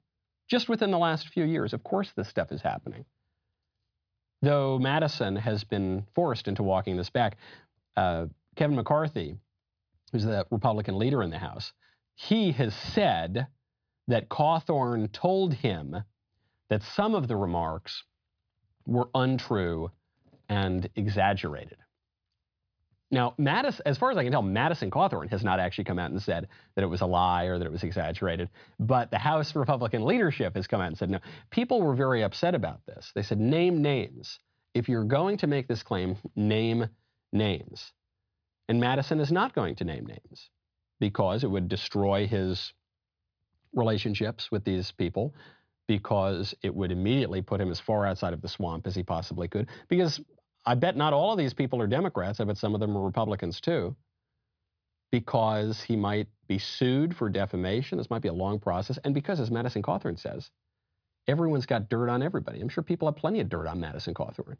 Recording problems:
high frequencies cut off; noticeable; nothing above 5.5 kHz

